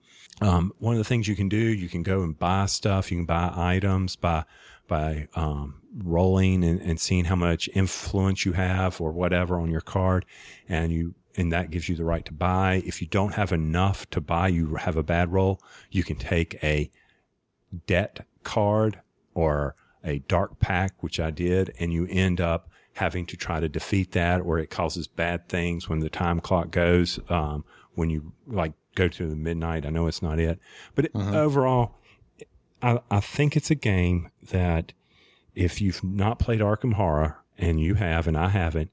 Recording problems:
high frequencies cut off; noticeable; nothing above 8 kHz

